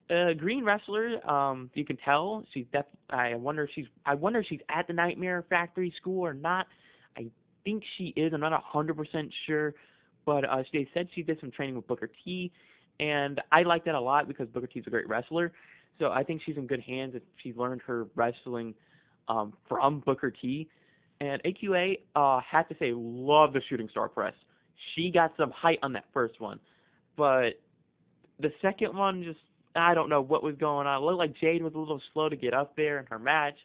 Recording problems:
phone-call audio

